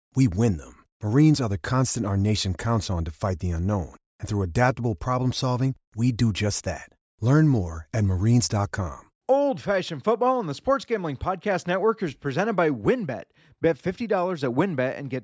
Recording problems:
high frequencies cut off; noticeable; nothing above 8 kHz

